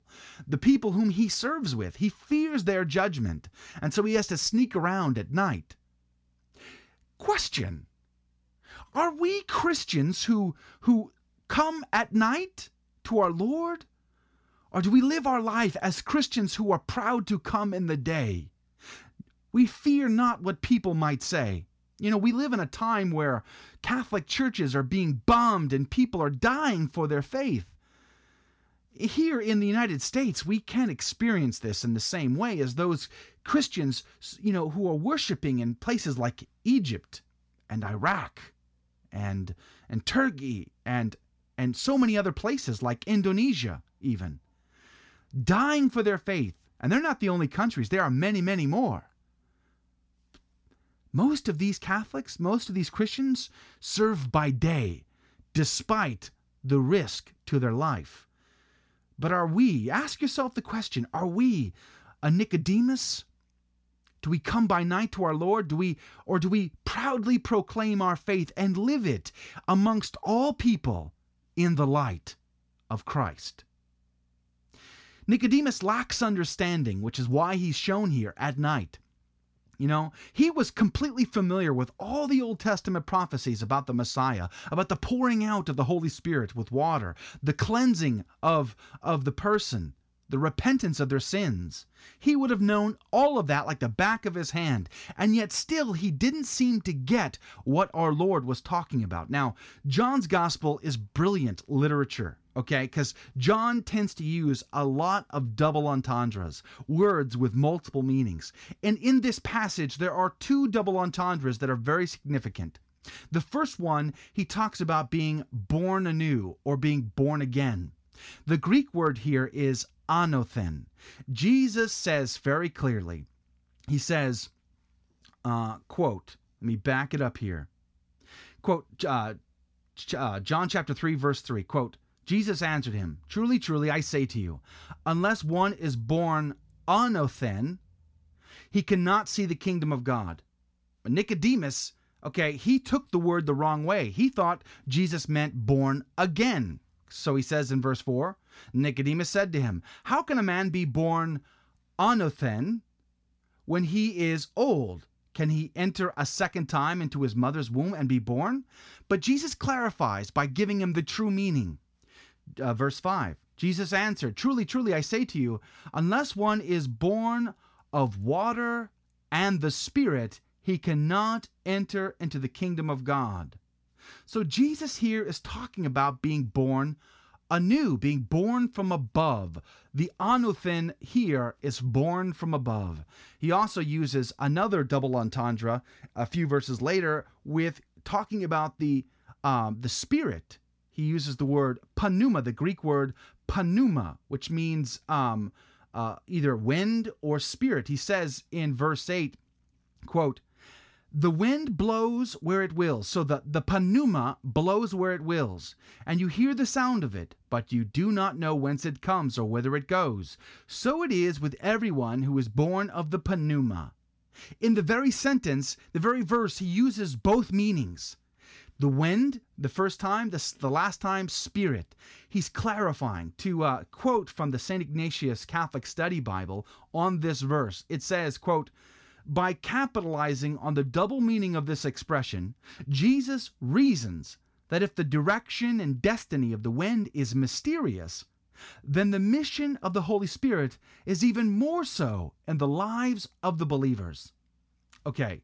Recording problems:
high frequencies cut off; noticeable; nothing above 8 kHz

